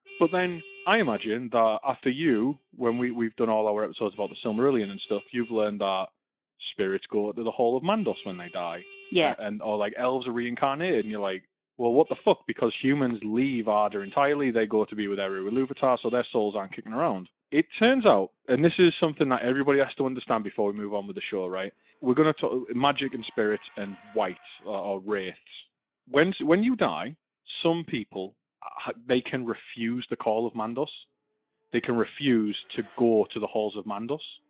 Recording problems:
phone-call audio; nothing above 3.5 kHz
traffic noise; faint; throughout; 25 dB below the speech

